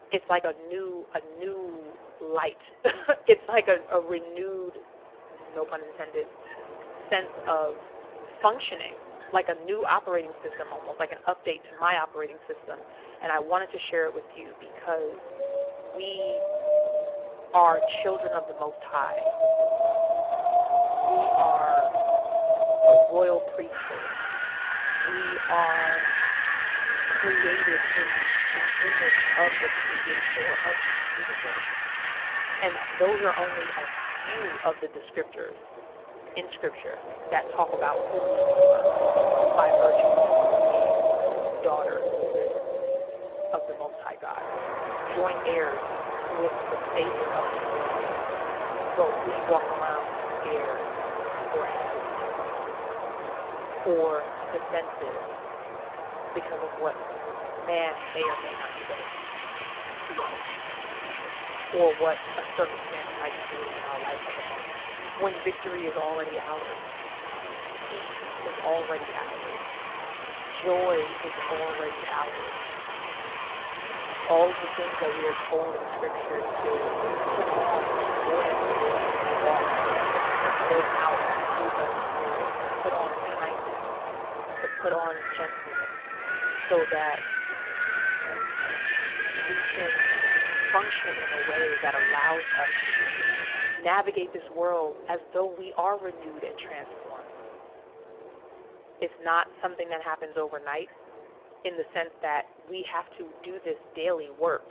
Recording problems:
phone-call audio; poor line
wind in the background; very loud; throughout; 3 dB above the speech

